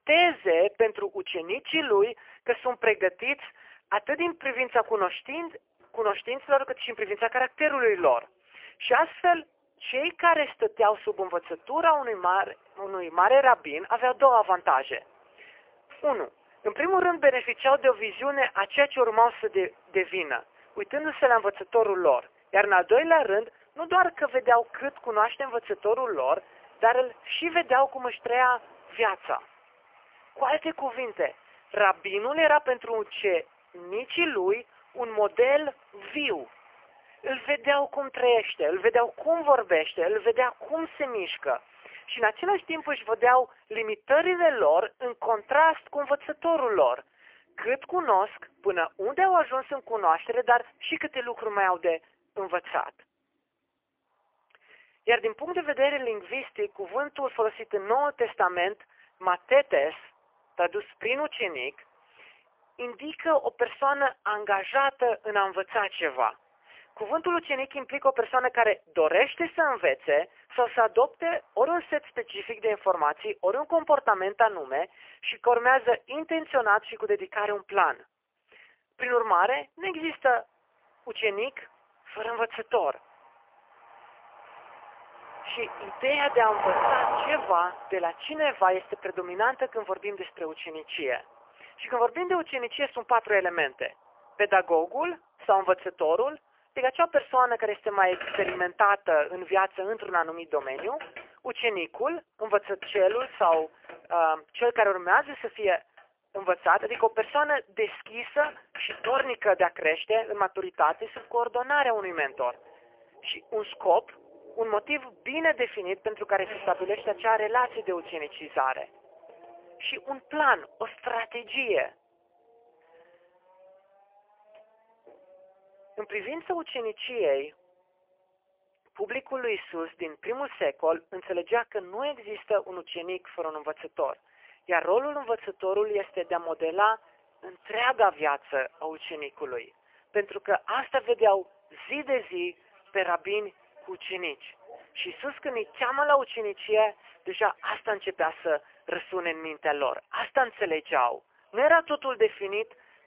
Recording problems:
phone-call audio; poor line; nothing above 3 kHz
traffic noise; noticeable; throughout; 15 dB below the speech

